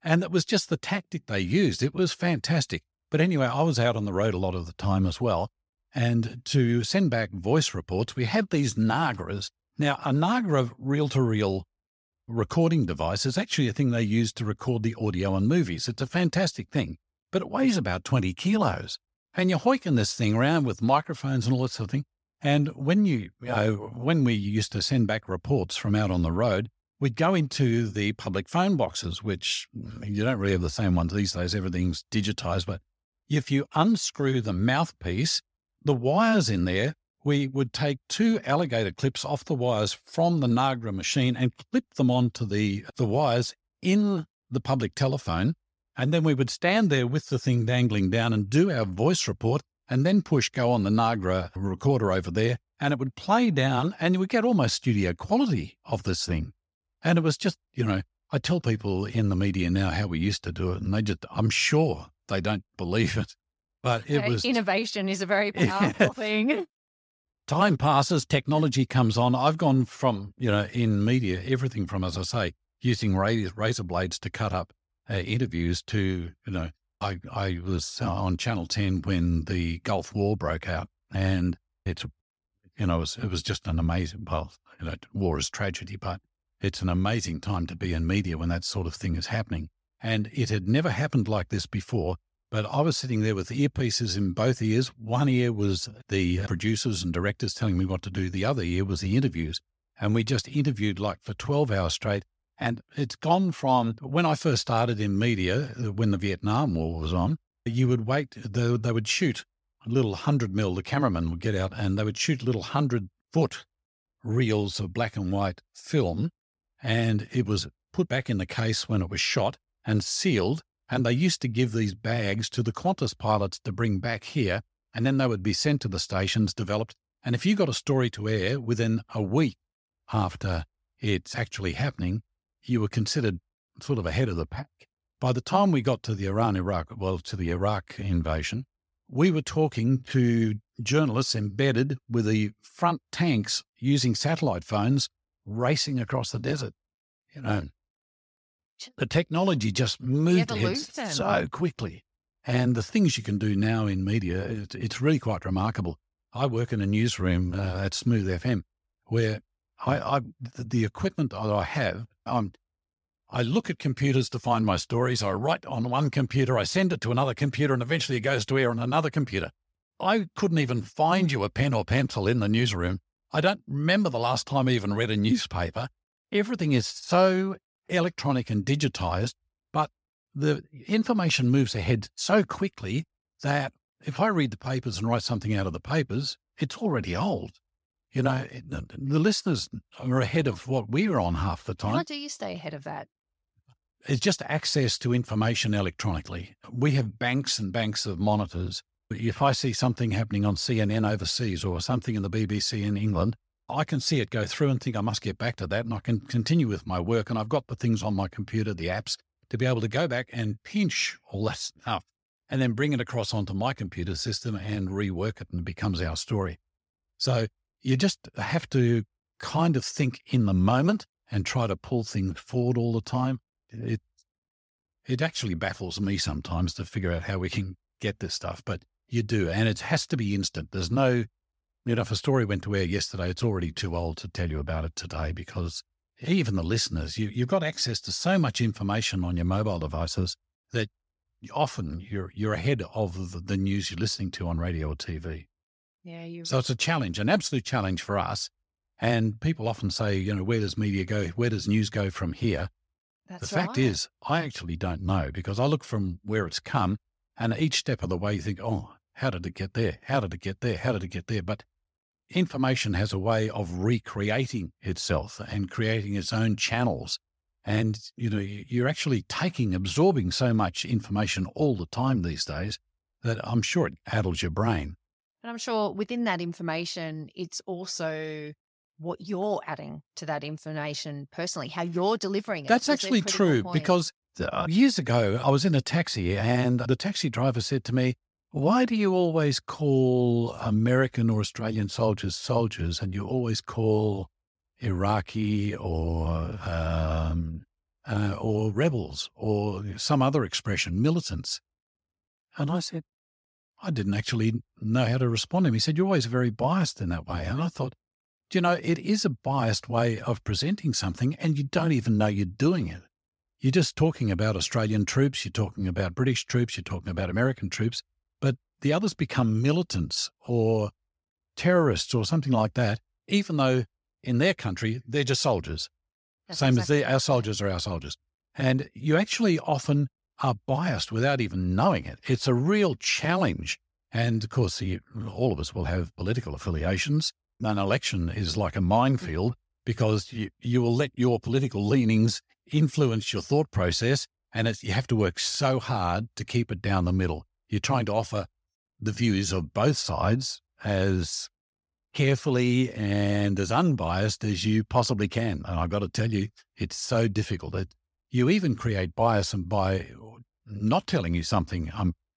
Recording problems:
high frequencies cut off; noticeable; nothing above 8 kHz

